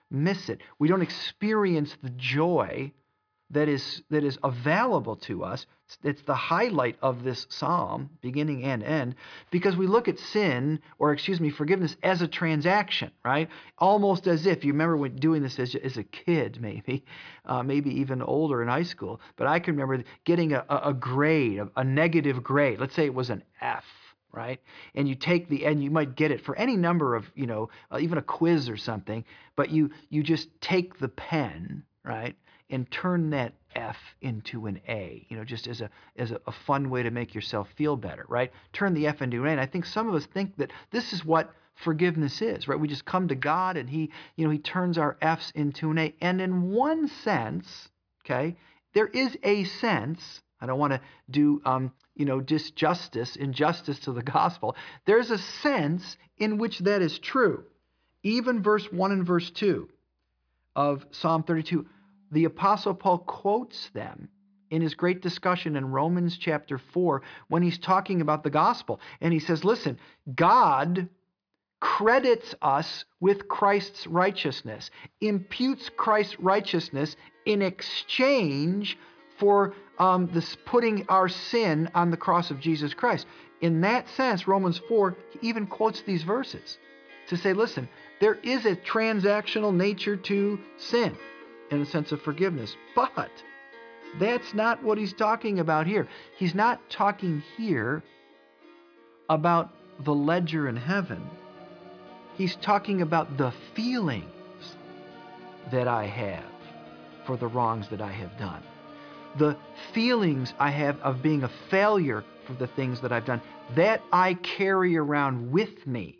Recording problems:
high frequencies cut off; noticeable; nothing above 5.5 kHz
background music; faint; throughout; 20 dB below the speech

